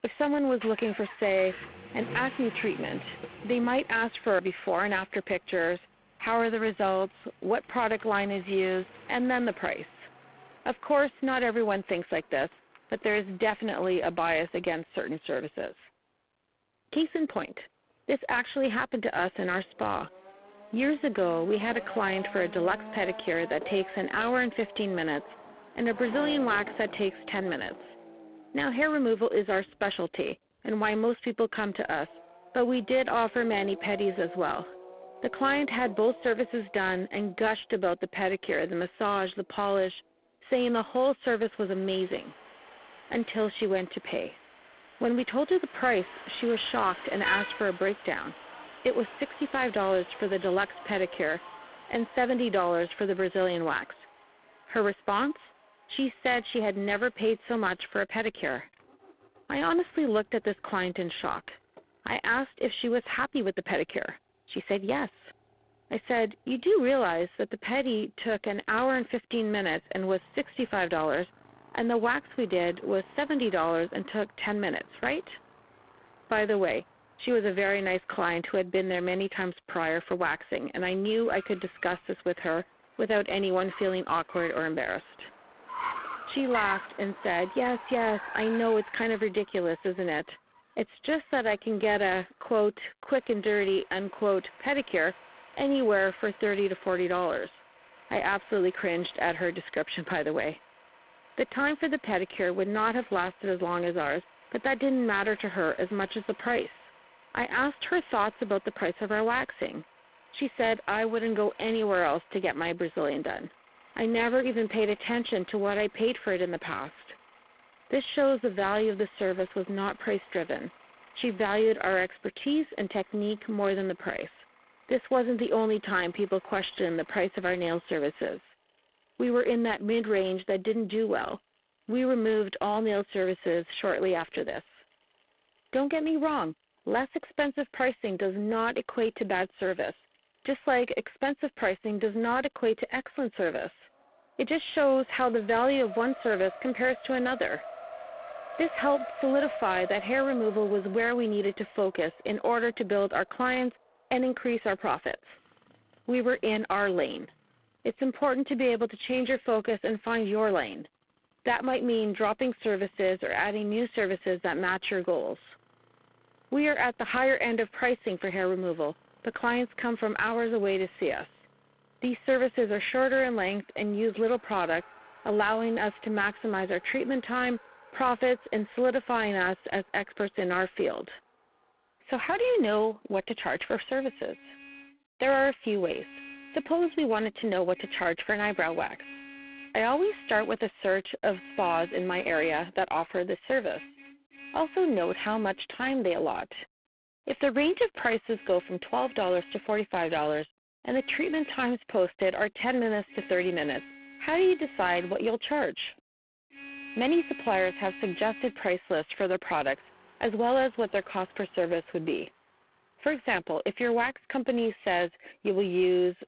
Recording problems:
phone-call audio; poor line; nothing above 3.5 kHz
traffic noise; noticeable; throughout; 15 dB below the speech

